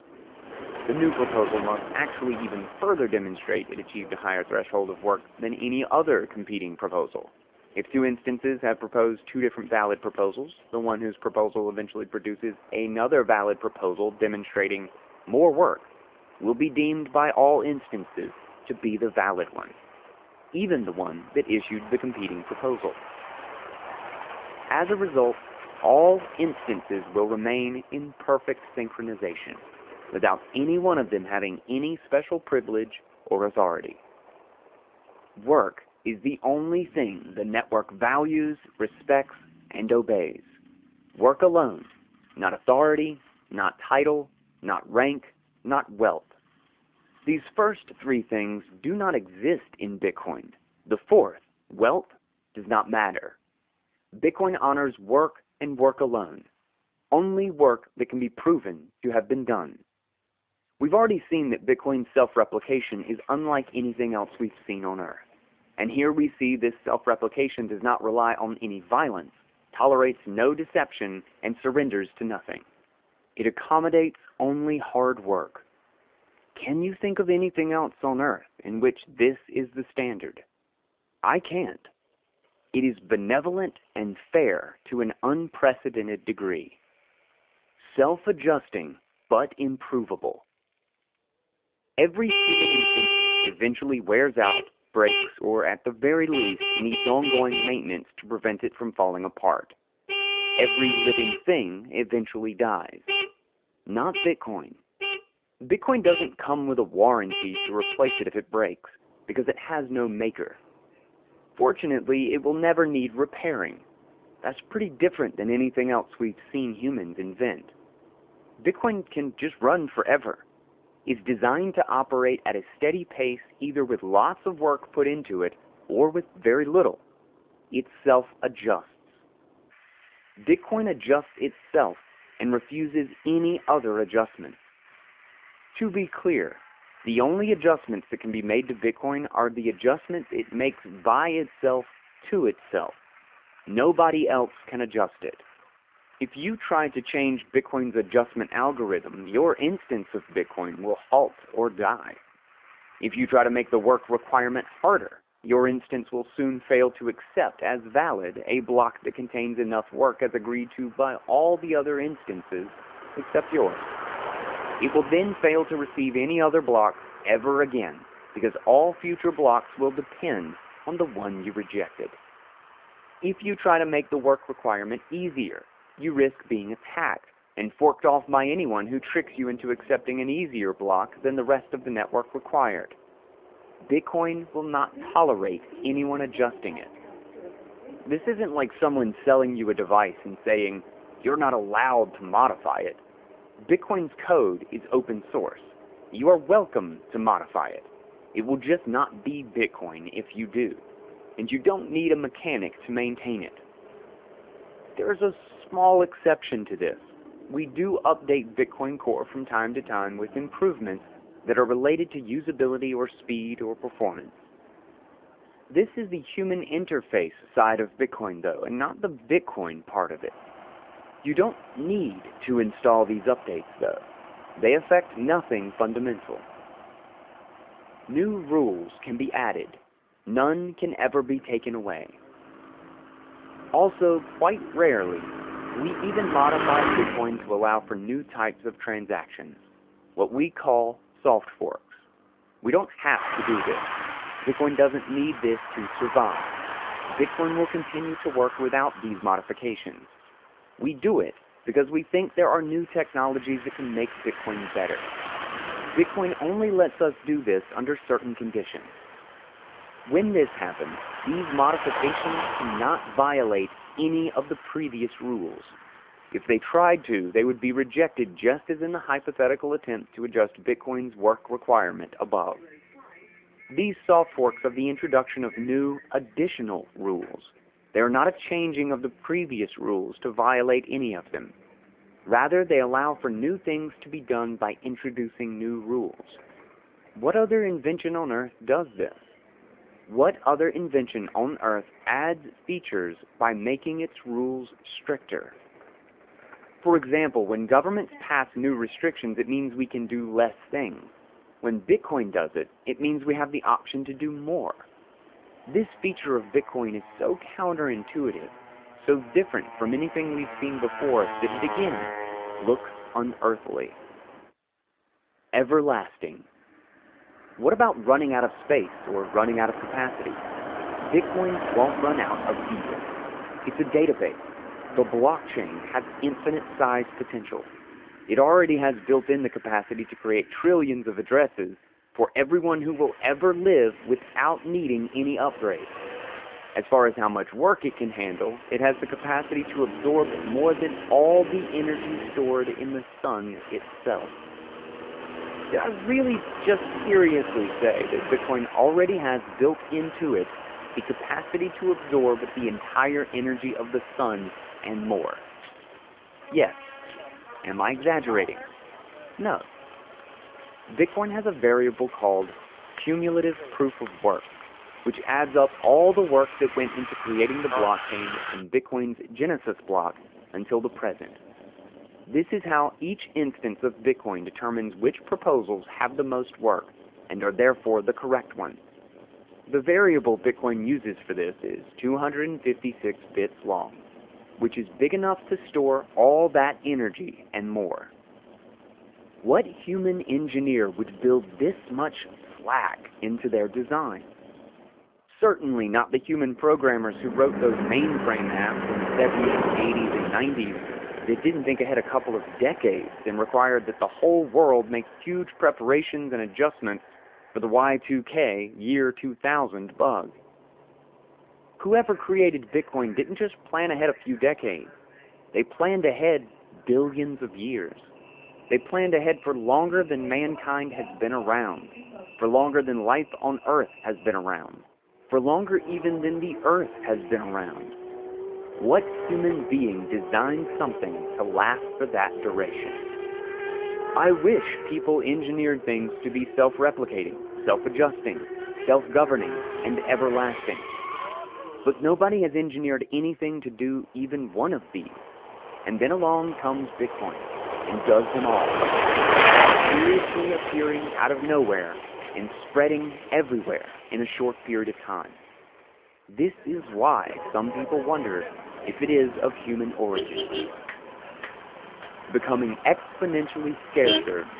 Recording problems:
phone-call audio
traffic noise; loud; throughout; 6 dB below the speech

